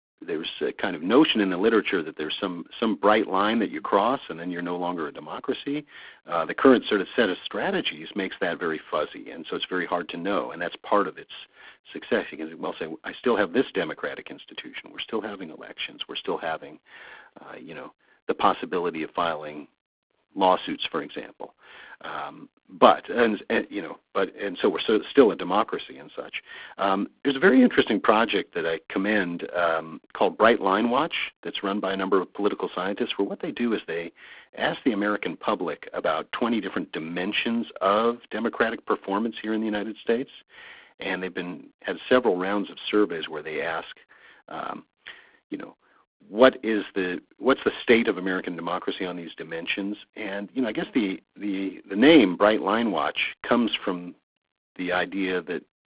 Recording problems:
phone-call audio; poor line

